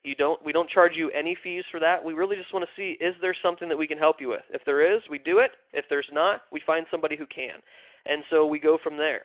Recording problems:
phone-call audio

